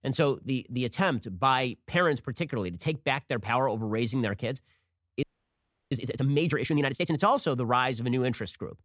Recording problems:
high frequencies cut off; severe; nothing above 4 kHz
audio freezing; at 5 s for 0.5 s

